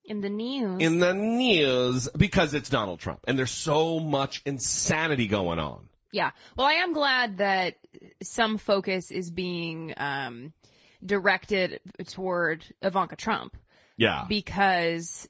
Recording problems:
high frequencies cut off; noticeable; nothing above 7.5 kHz
garbled, watery; slightly

